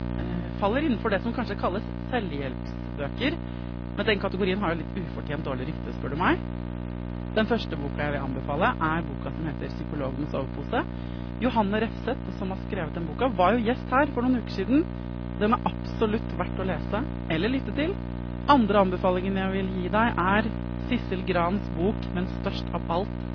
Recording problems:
garbled, watery; slightly; nothing above 5.5 kHz
high frequencies cut off; slight
electrical hum; noticeable; throughout; 60 Hz, 10 dB below the speech

